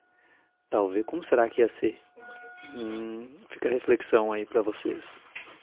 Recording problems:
phone-call audio; poor line; nothing above 3 kHz
traffic noise; faint; throughout; 20 dB below the speech

